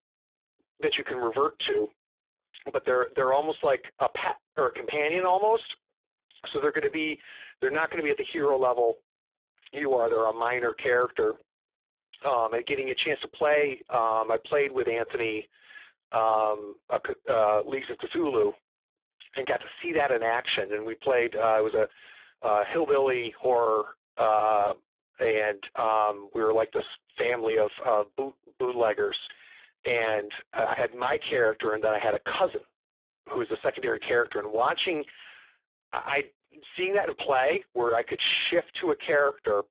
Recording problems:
phone-call audio; poor line; nothing above 3.5 kHz
thin; very; fading below 300 Hz

